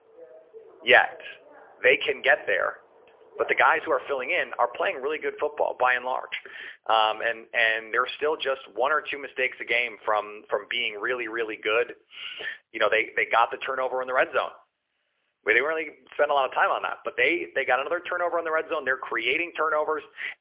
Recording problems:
phone-call audio; poor line; nothing above 3.5 kHz
traffic noise; faint; until 4.5 s; 20 dB below the speech

